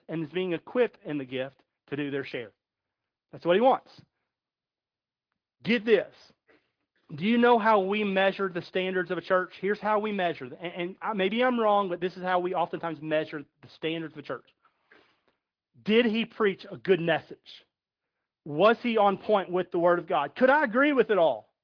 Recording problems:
high frequencies cut off; noticeable; nothing above 5 kHz
garbled, watery; slightly

